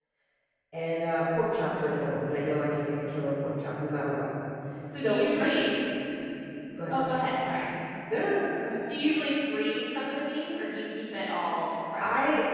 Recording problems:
room echo; strong; dies away in 3 s
off-mic speech; far
high frequencies cut off; severe; nothing above 4 kHz

